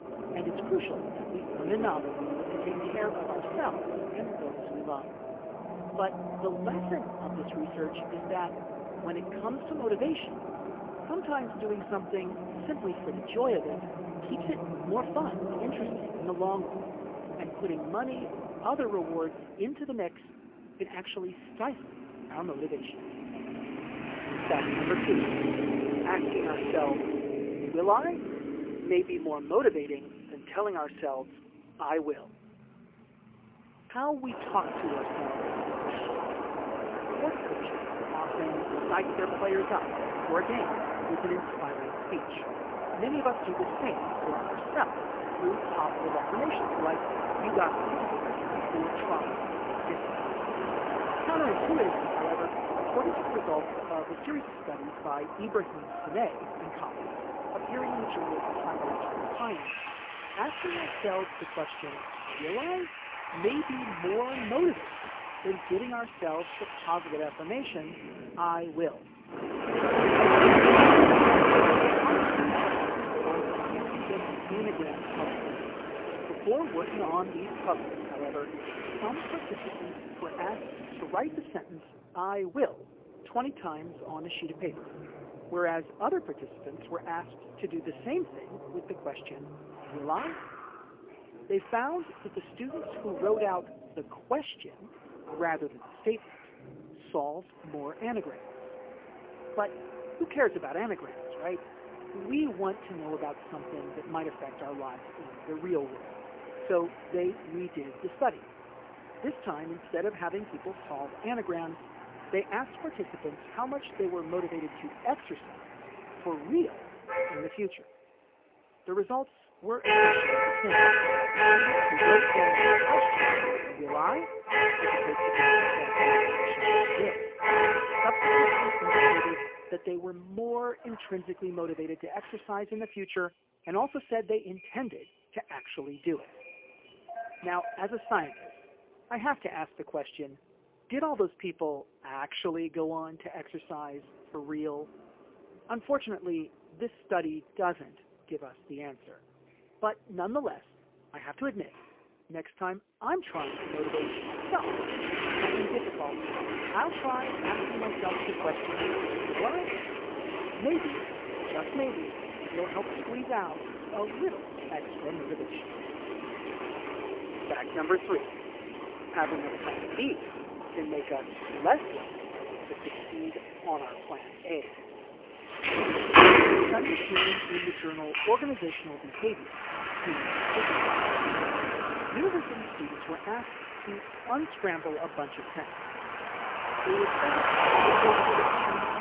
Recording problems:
phone-call audio; poor line; nothing above 3 kHz
traffic noise; very loud; throughout; 5 dB above the speech

